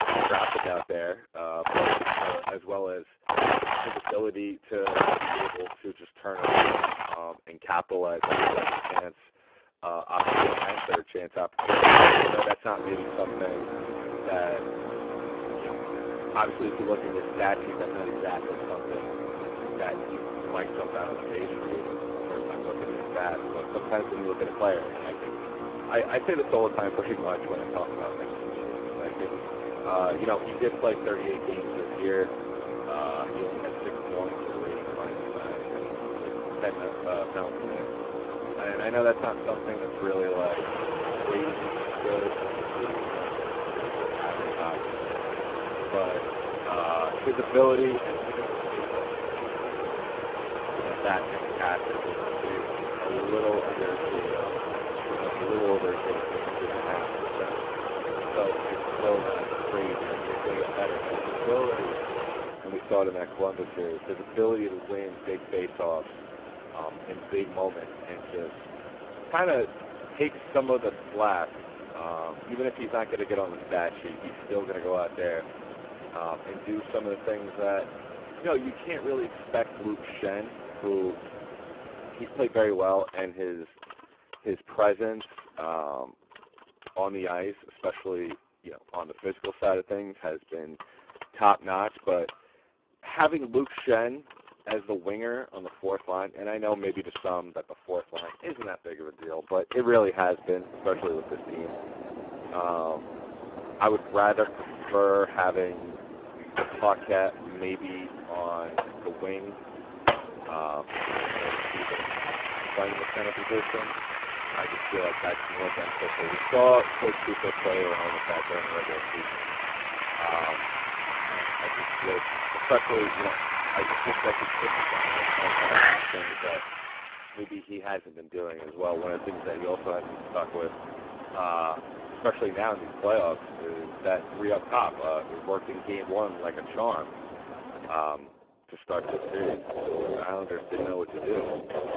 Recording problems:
phone-call audio; poor line
machinery noise; loud; throughout; as loud as the speech

